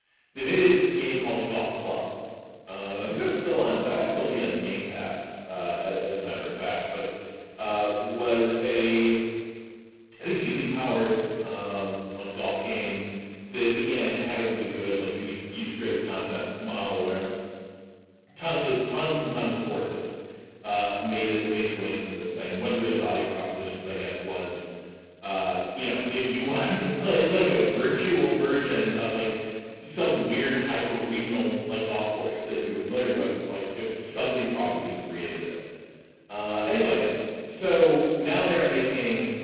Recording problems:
phone-call audio; poor line; nothing above 4 kHz
room echo; strong; dies away in 1.7 s
off-mic speech; far

